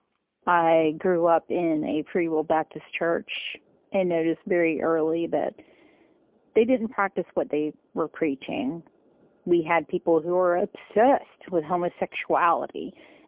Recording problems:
phone-call audio; poor line; nothing above 3.5 kHz

